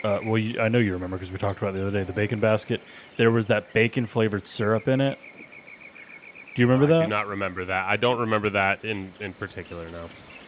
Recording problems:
high frequencies cut off; severe; nothing above 4 kHz
electrical hum; faint; throughout; 50 Hz, 20 dB below the speech

